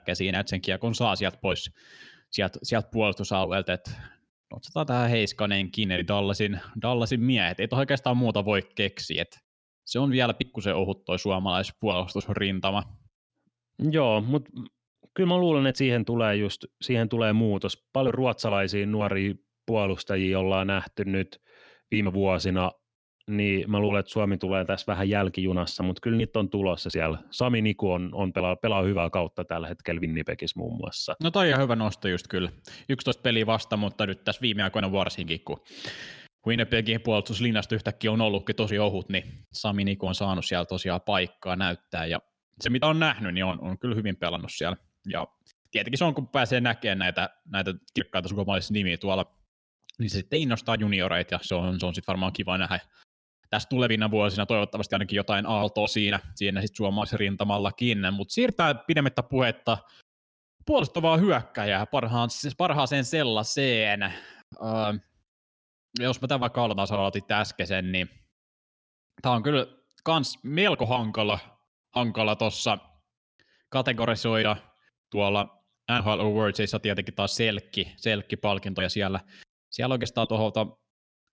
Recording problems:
high frequencies cut off; noticeable; nothing above 8 kHz

